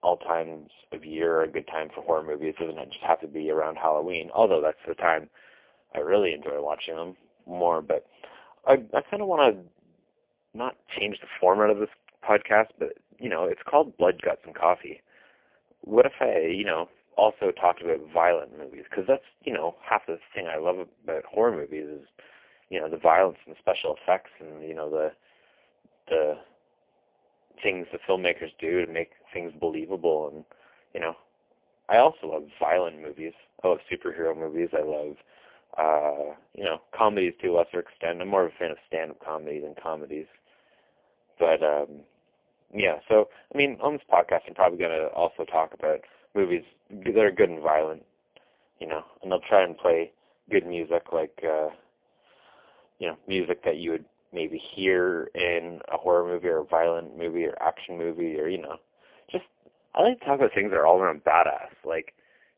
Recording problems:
phone-call audio; poor line; nothing above 3.5 kHz

